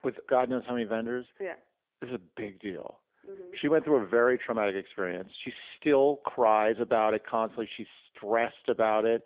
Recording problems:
phone-call audio; nothing above 3.5 kHz

